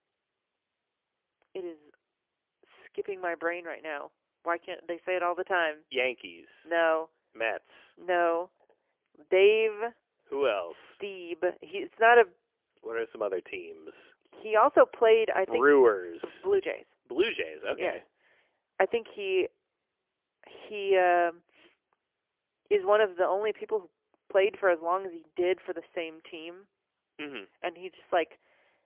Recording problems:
phone-call audio; poor line; nothing above 3 kHz

